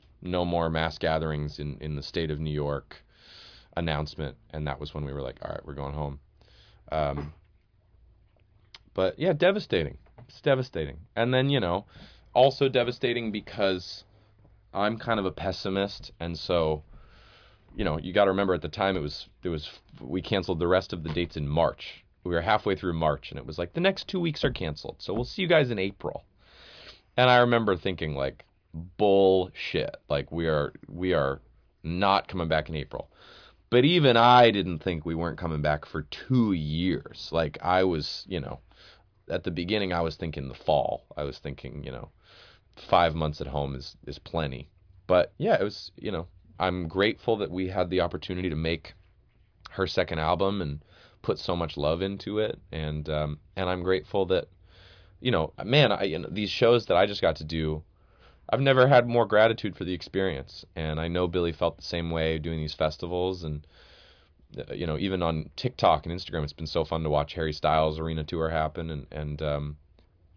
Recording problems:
high frequencies cut off; noticeable; nothing above 5.5 kHz

